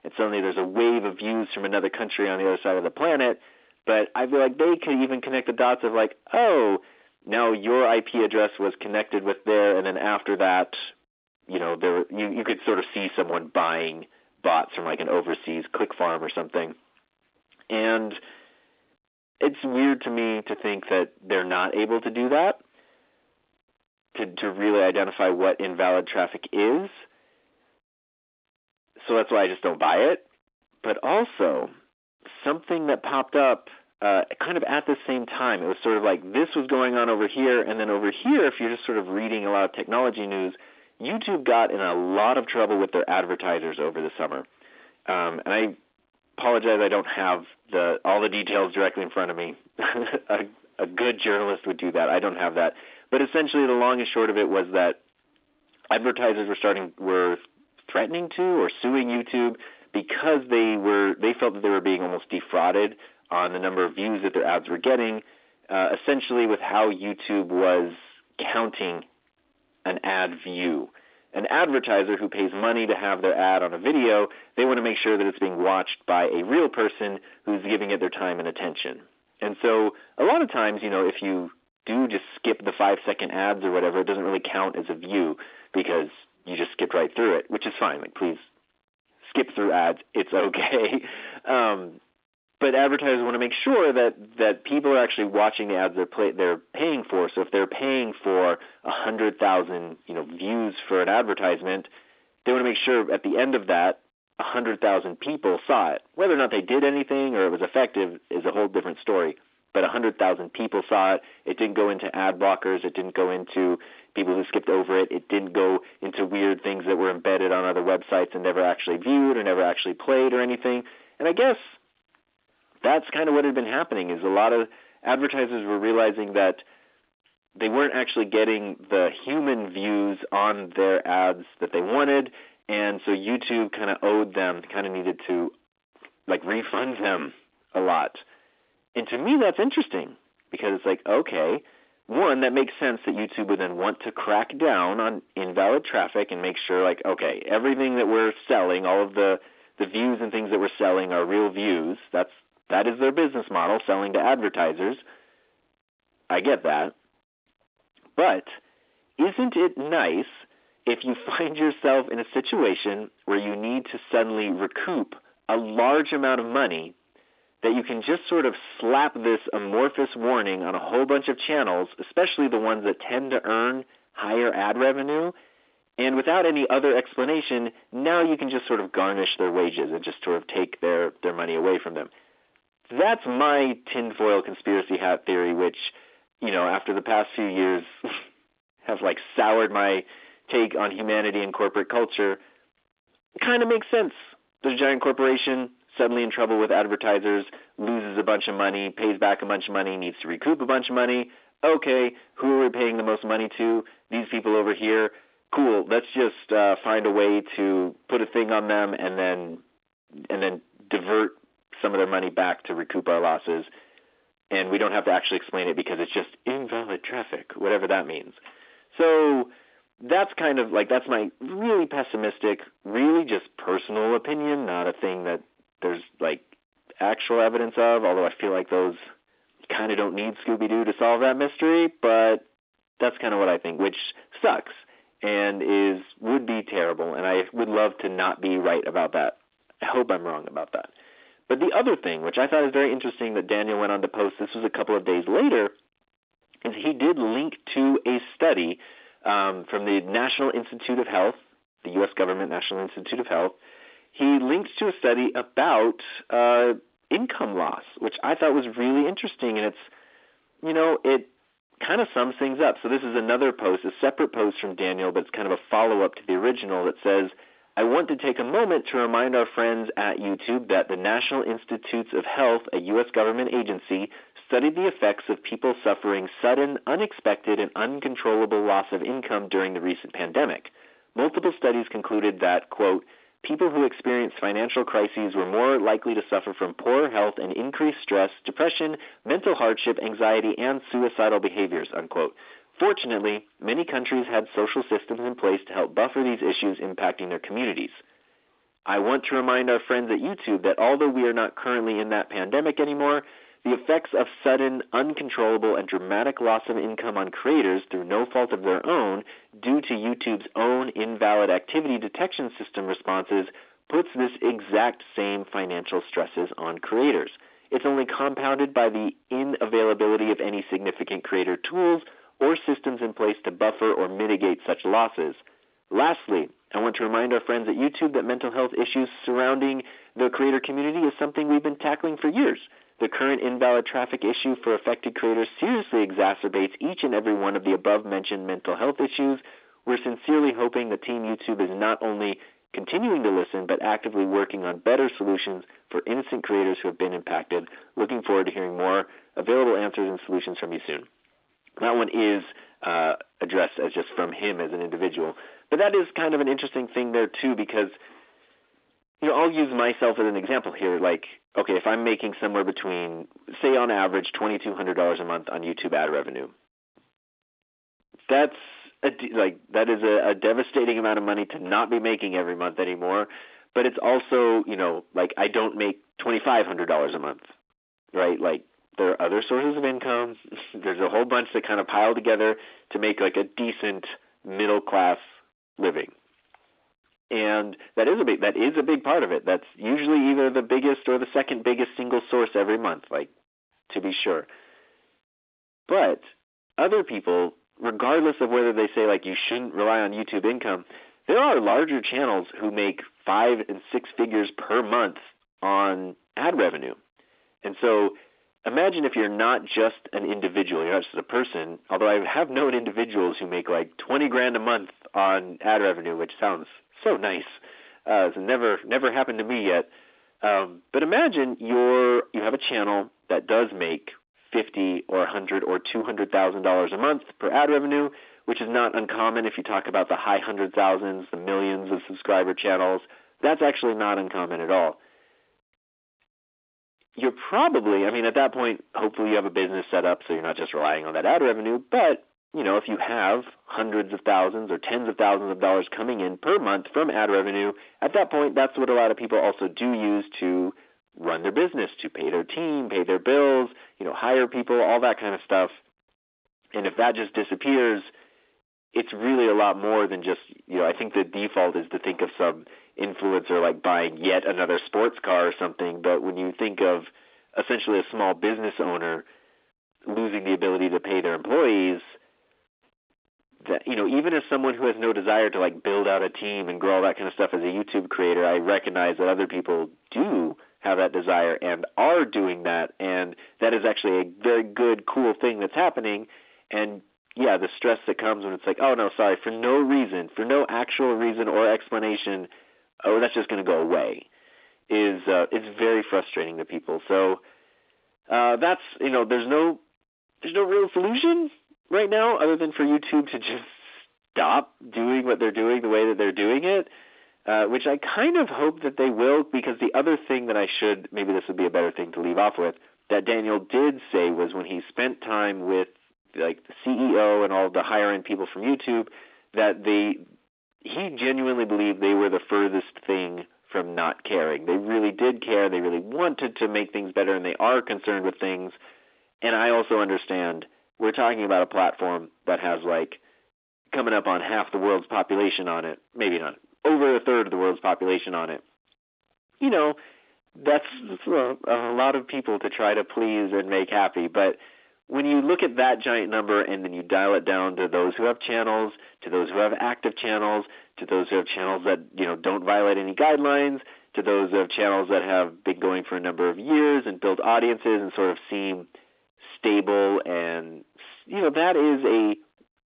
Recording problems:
distortion; heavy; 8 dB below the speech
phone-call audio

